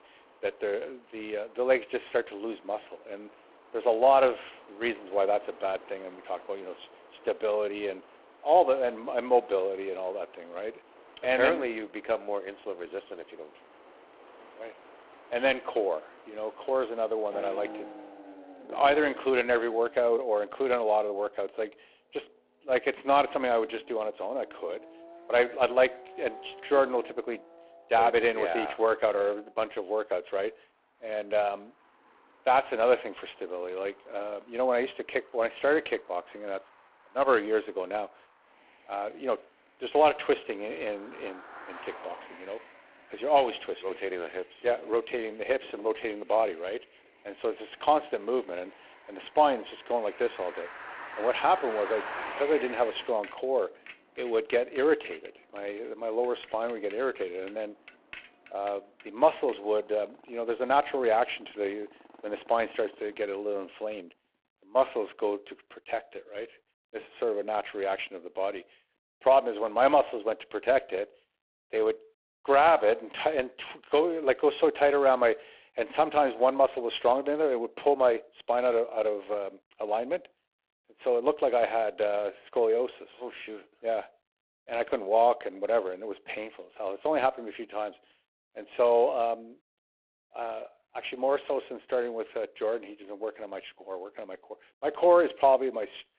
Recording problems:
phone-call audio; poor line
traffic noise; noticeable; until 1:05; 20 dB below the speech

